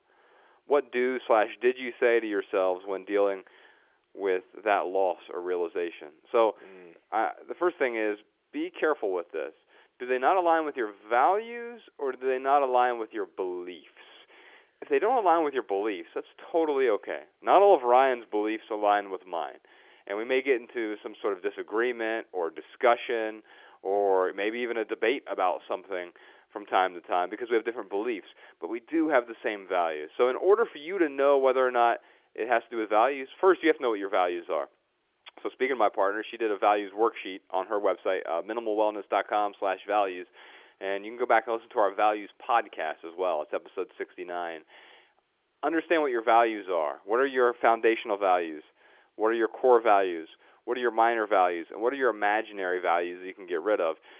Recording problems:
phone-call audio; nothing above 3.5 kHz

